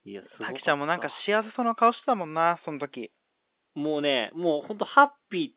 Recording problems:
phone-call audio

